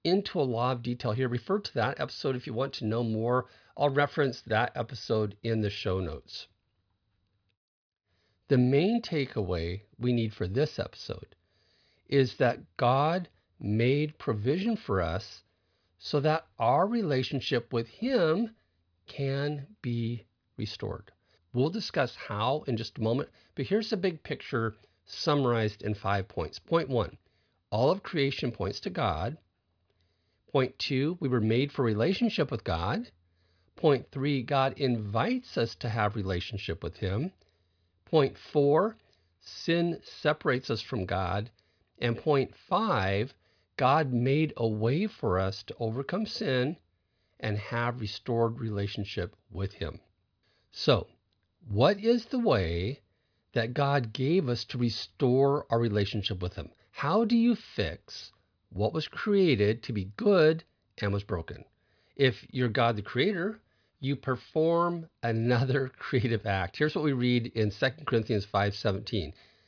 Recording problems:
high frequencies cut off; noticeable; nothing above 5.5 kHz

